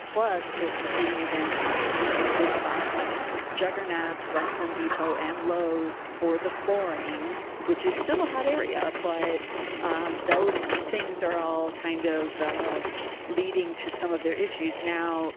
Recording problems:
phone-call audio
traffic noise; loud; throughout; 1 dB below the speech

